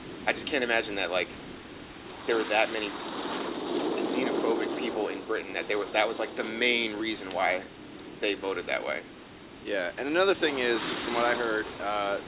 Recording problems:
high frequencies cut off; severe; nothing above 4 kHz
thin; somewhat; fading below 300 Hz
wind noise on the microphone; heavy; 7 dB below the speech
hiss; noticeable; throughout; 20 dB below the speech

